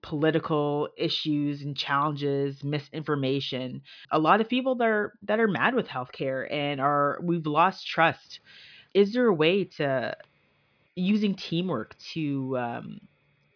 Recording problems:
high frequencies cut off; noticeable; nothing above 5.5 kHz

